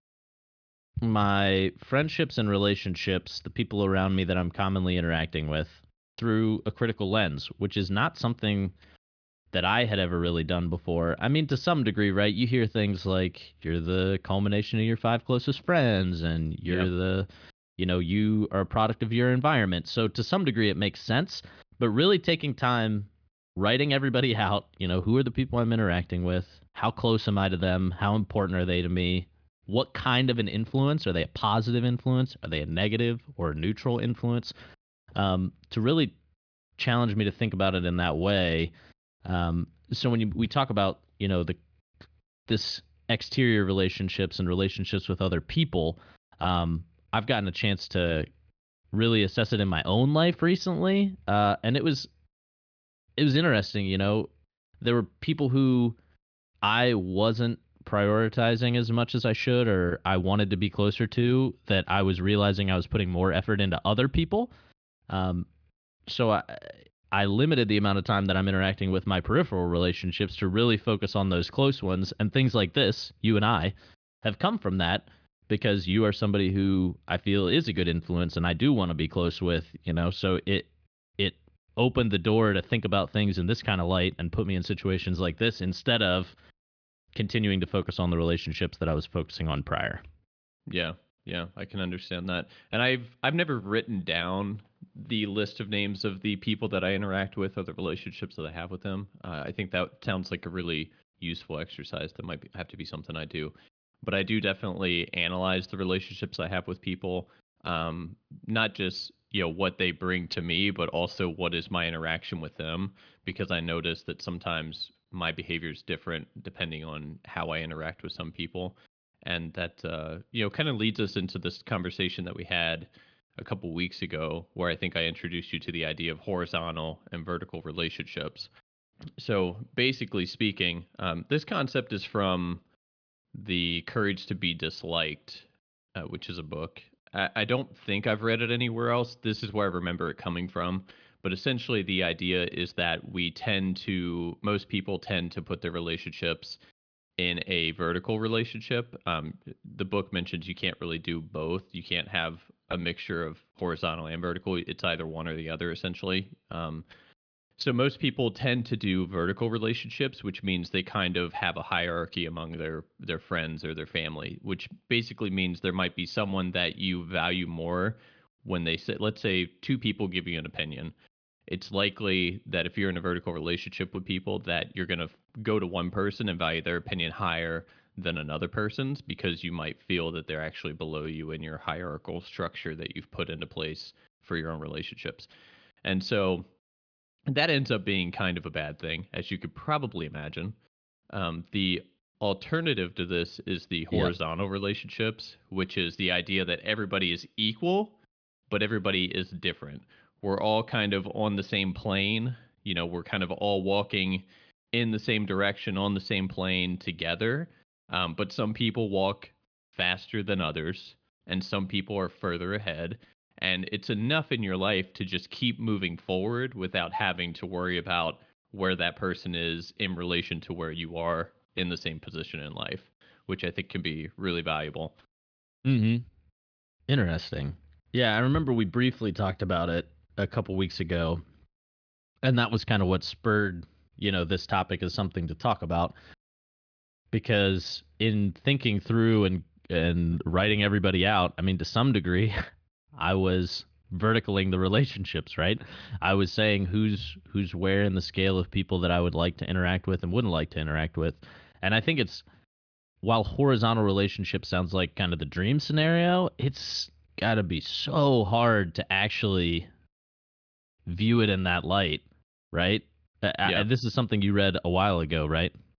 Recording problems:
high frequencies cut off; noticeable; nothing above 5.5 kHz

